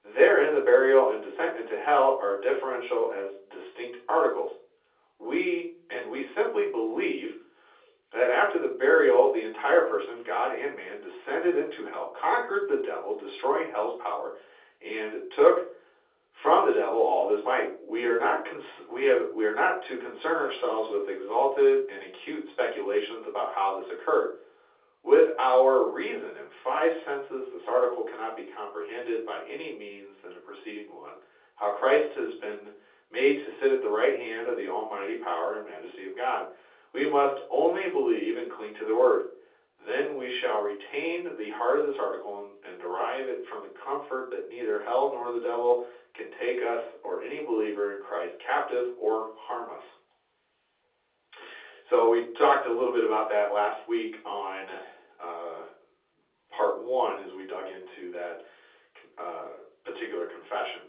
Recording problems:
off-mic speech; far
room echo; slight; dies away in 0.4 s
phone-call audio

